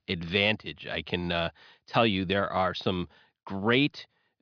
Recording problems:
high frequencies cut off; noticeable; nothing above 5.5 kHz

